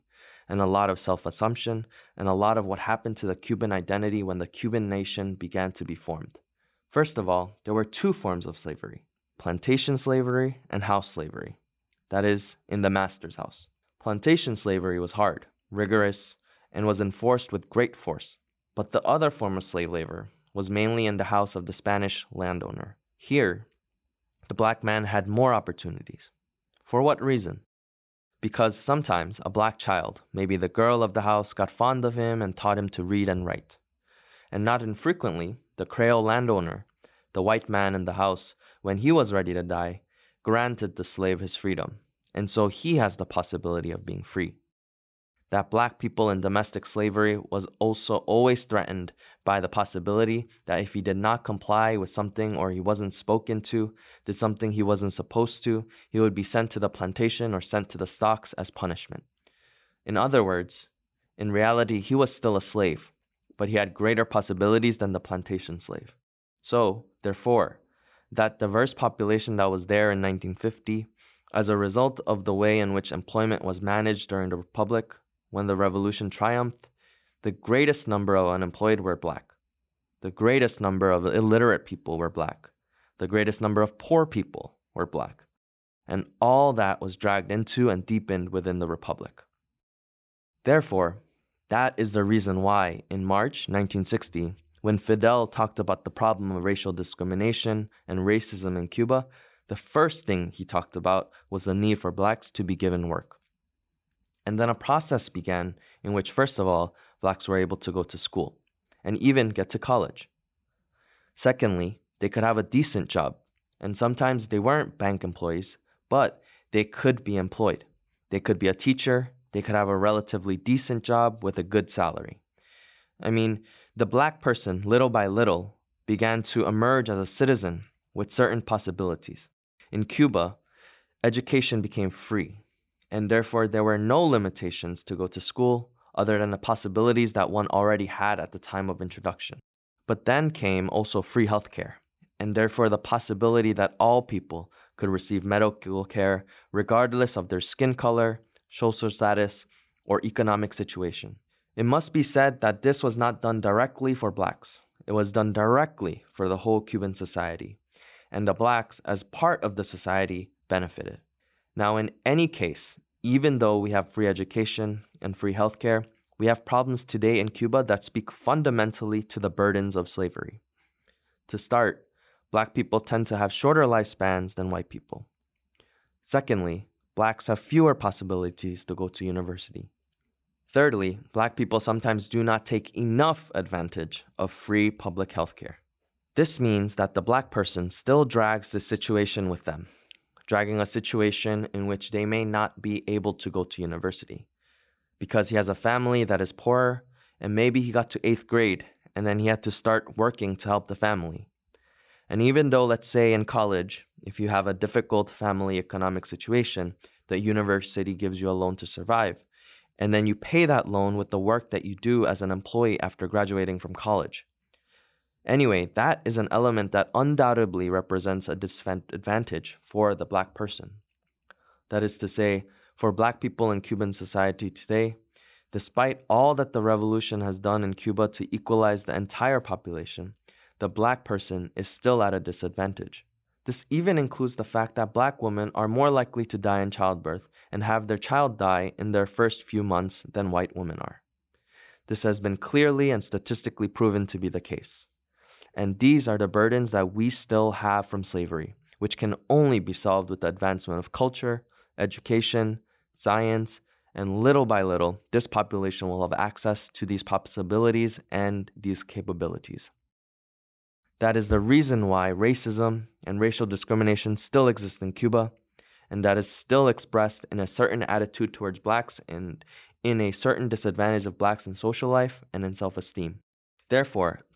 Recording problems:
high frequencies cut off; severe; nothing above 4 kHz

